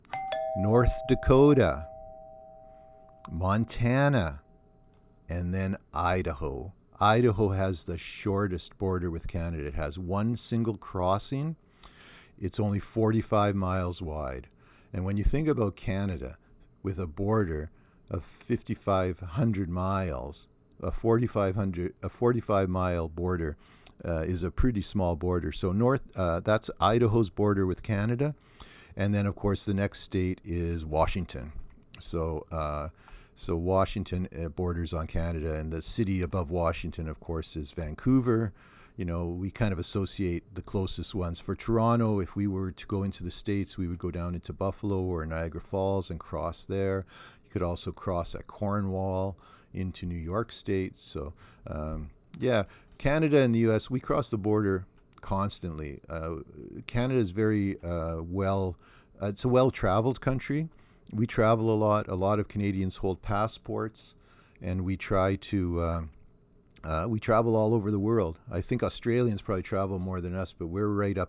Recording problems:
high frequencies cut off; severe; nothing above 4 kHz
doorbell; noticeable; until 2.5 s; peak 3 dB below the speech

